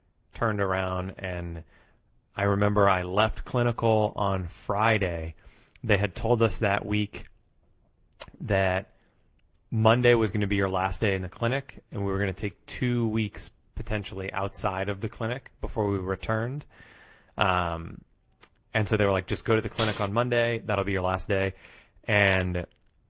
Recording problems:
high frequencies cut off; severe; nothing above 4 kHz
garbled, watery; slightly
clattering dishes; noticeable; at 20 s; peak 9 dB below the speech

